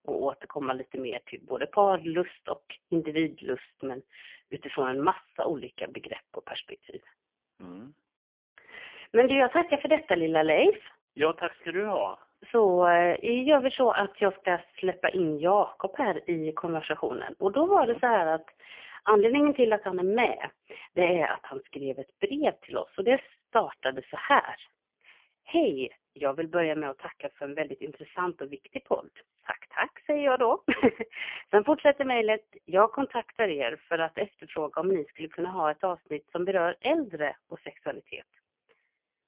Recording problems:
phone-call audio; poor line; nothing above 3.5 kHz

